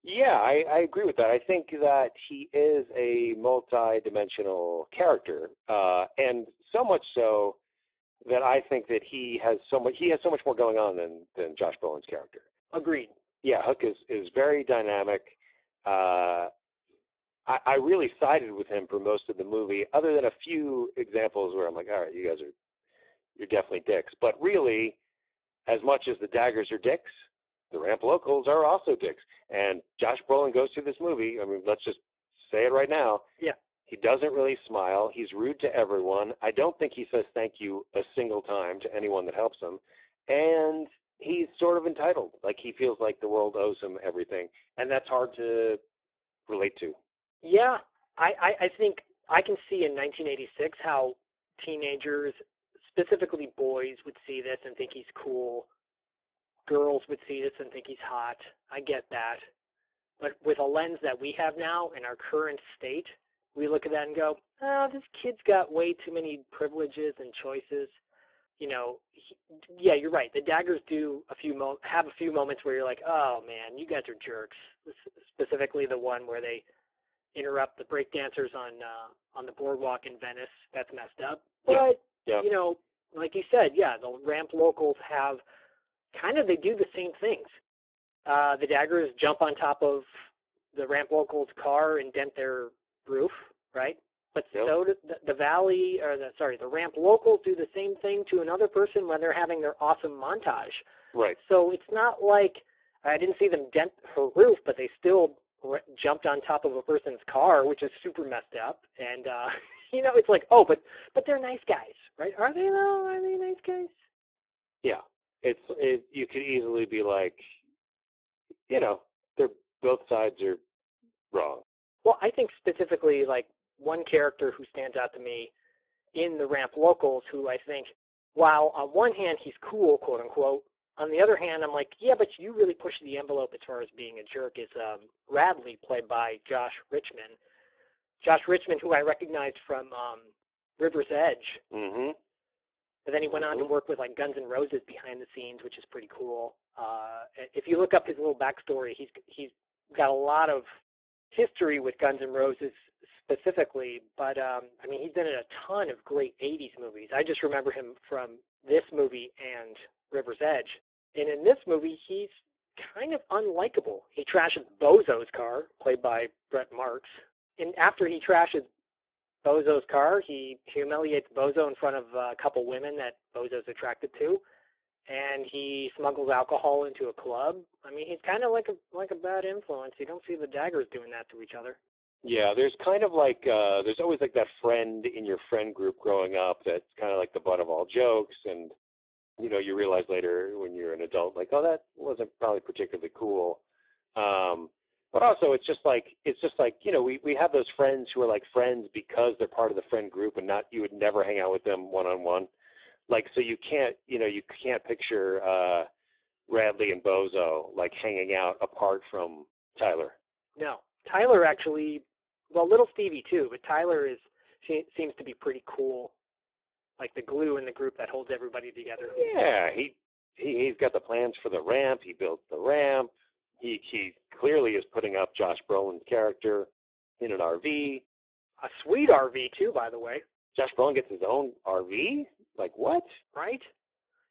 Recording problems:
phone-call audio; poor line

